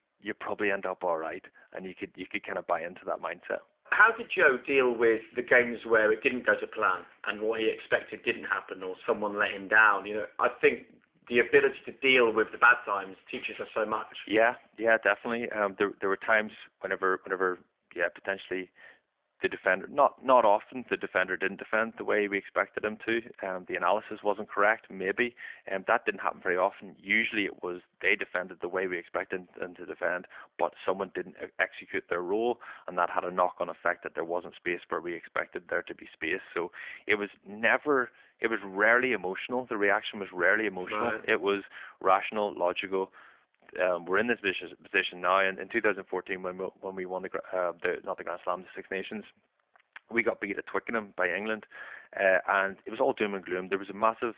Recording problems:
phone-call audio

